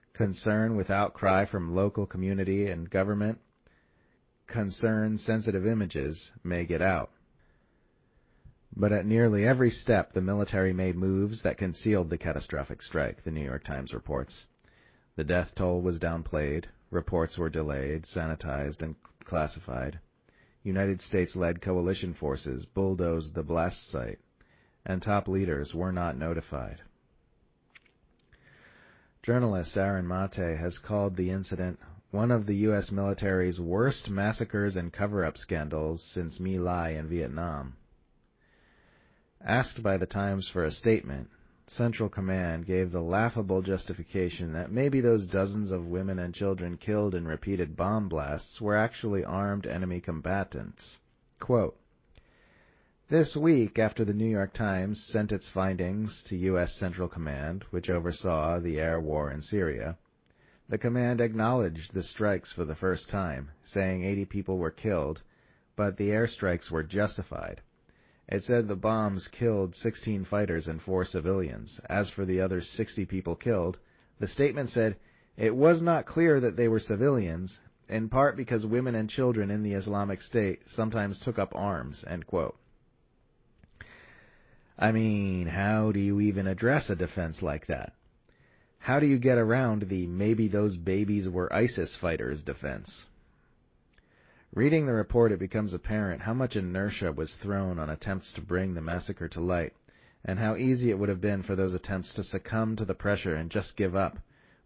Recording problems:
high frequencies cut off; severe; nothing above 4 kHz
garbled, watery; slightly

